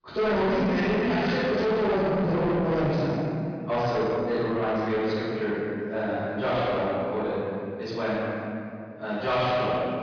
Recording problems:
distortion; heavy; 7 dB below the speech
room echo; strong; dies away in 2.2 s
off-mic speech; far
high frequencies cut off; noticeable; nothing above 5.5 kHz

